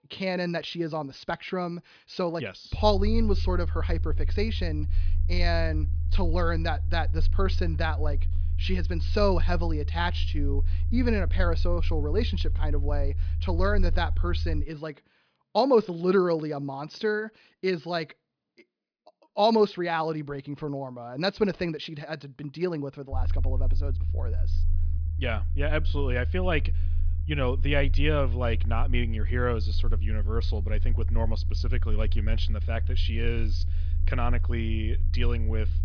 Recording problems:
high frequencies cut off; noticeable; nothing above 5.5 kHz
low rumble; noticeable; from 3 to 15 s and from 23 s on; 20 dB below the speech

